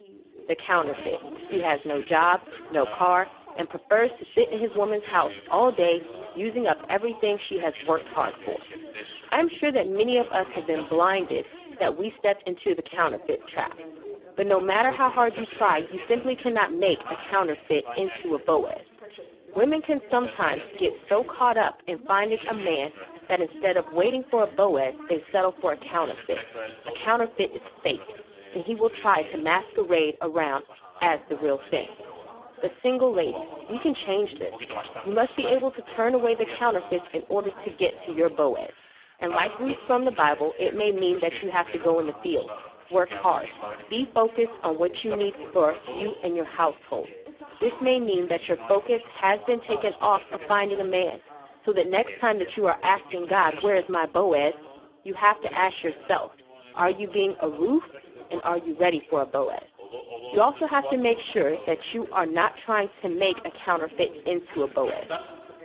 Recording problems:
phone-call audio; poor line
background chatter; noticeable; throughout; 2 voices, 15 dB below the speech

